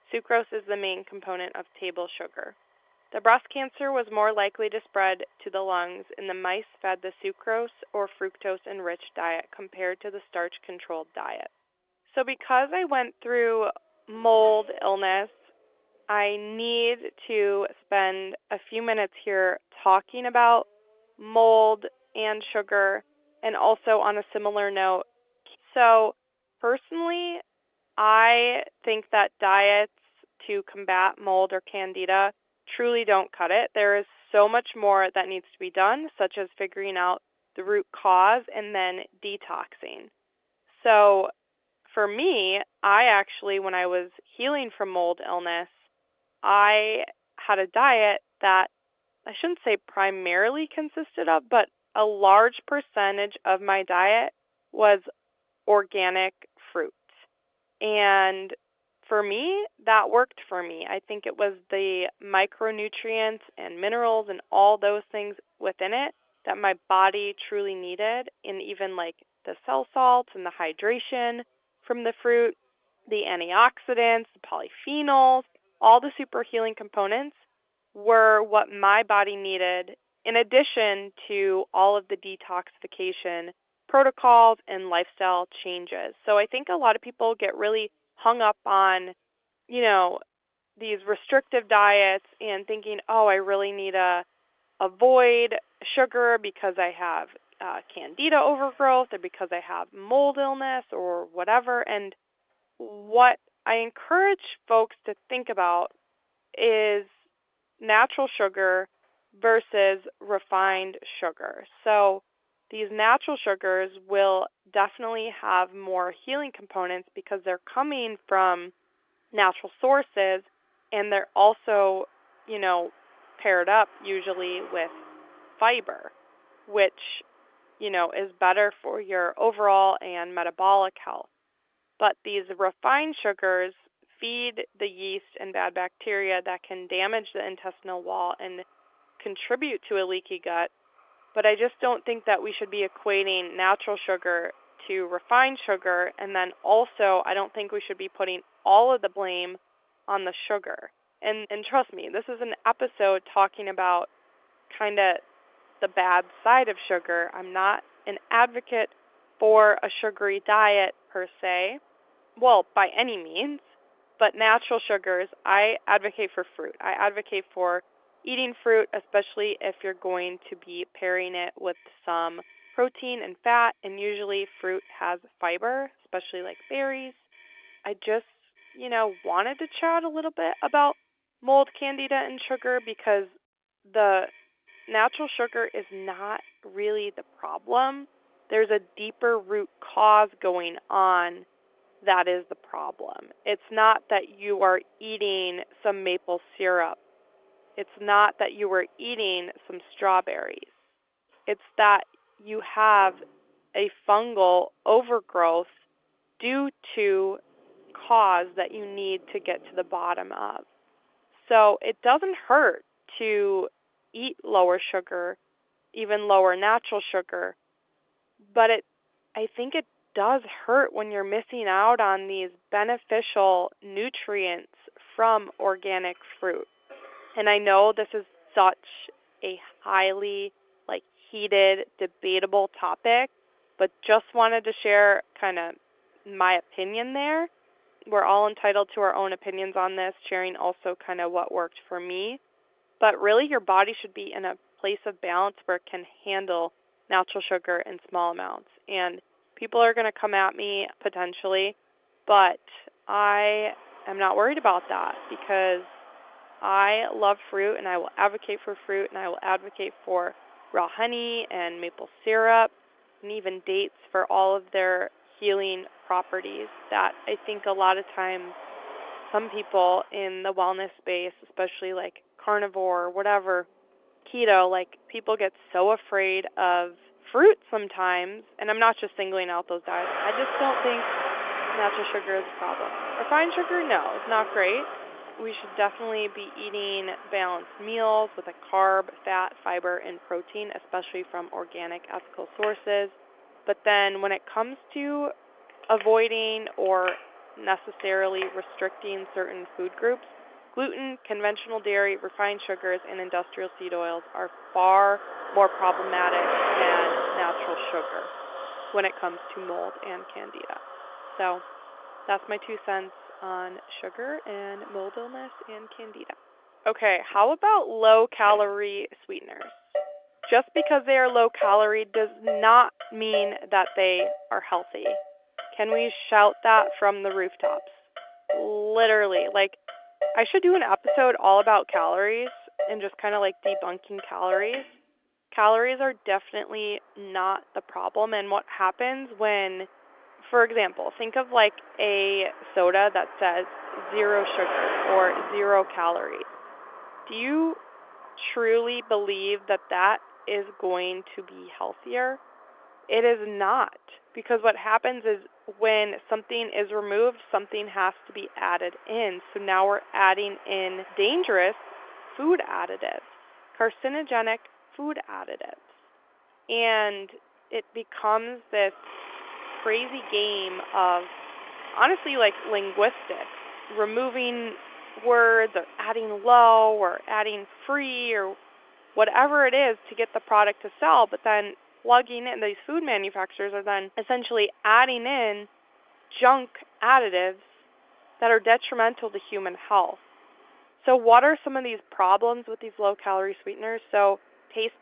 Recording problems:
phone-call audio; nothing above 3.5 kHz
traffic noise; noticeable; throughout; 10 dB below the speech

